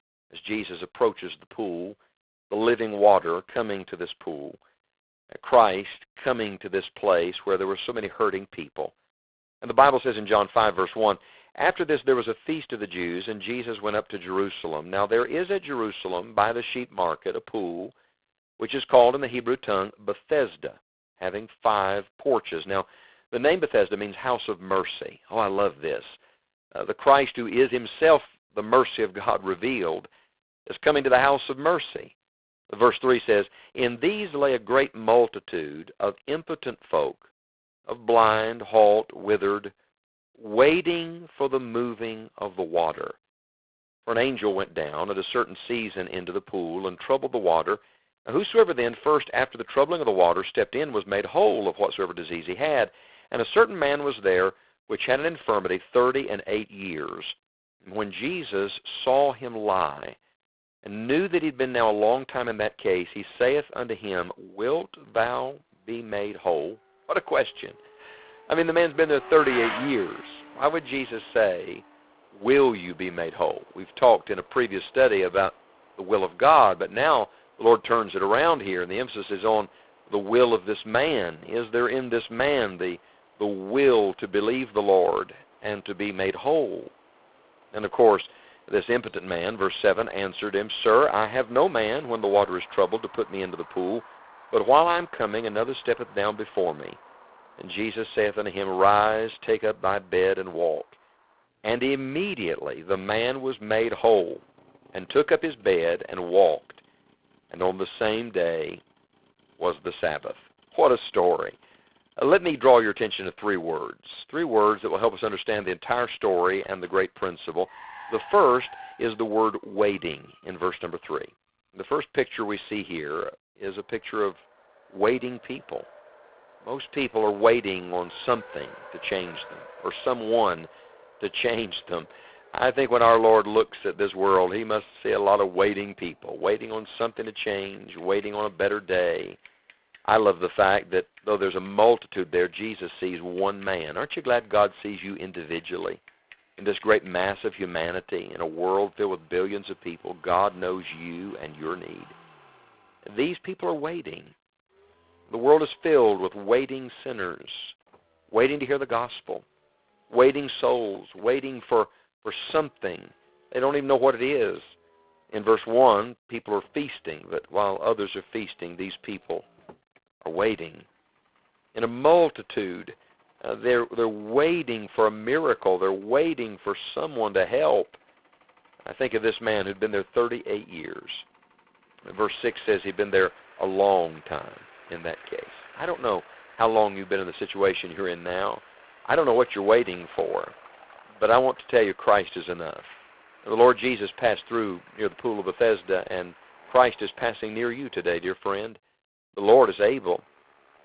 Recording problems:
phone-call audio; poor line; nothing above 4 kHz
traffic noise; faint; from 1:05 on; 25 dB below the speech

